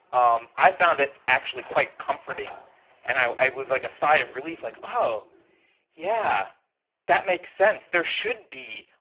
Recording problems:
phone-call audio; poor line
thin; very; fading below 300 Hz
animal sounds; faint; until 5.5 s; 25 dB below the speech

